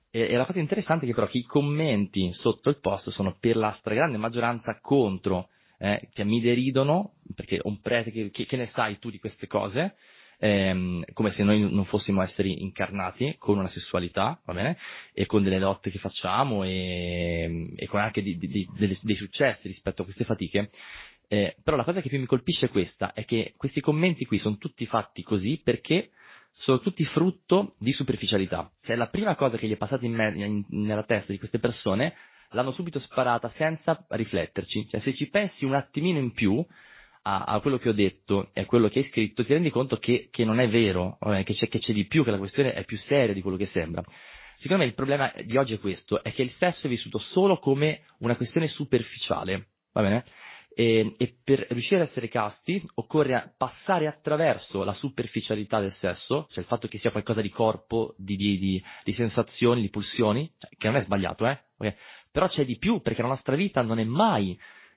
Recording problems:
high frequencies cut off; severe; nothing above 4 kHz
garbled, watery; slightly

